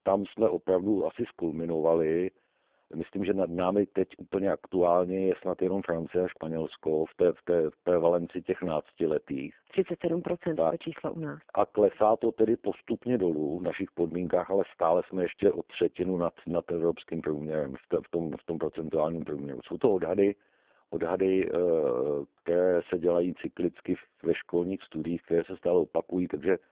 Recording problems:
phone-call audio; poor line

